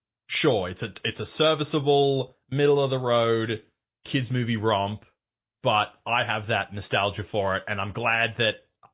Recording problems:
high frequencies cut off; severe; nothing above 3.5 kHz
garbled, watery; slightly

